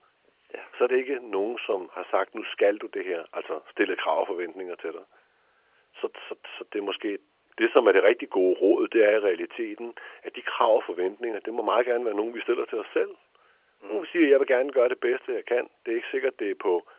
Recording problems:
phone-call audio

